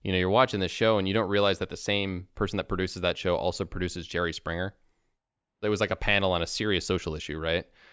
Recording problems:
high frequencies cut off; noticeable; nothing above 8 kHz

